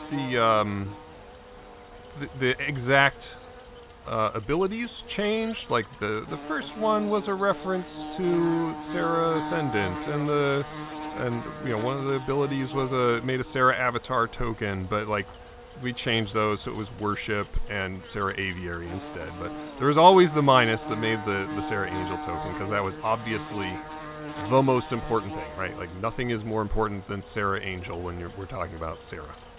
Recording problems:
high frequencies cut off; severe; nothing above 4 kHz
electrical hum; noticeable; throughout; 60 Hz, 15 dB below the speech

